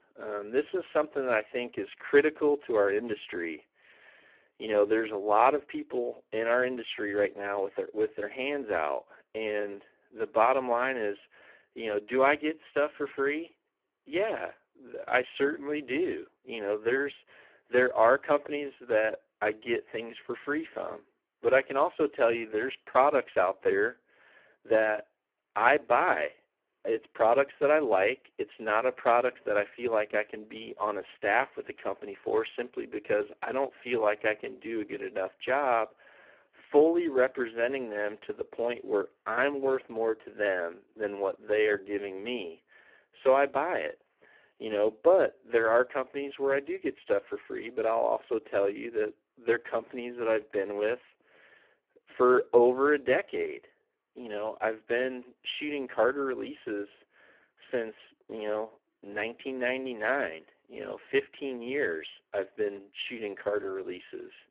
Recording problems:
phone-call audio; poor line

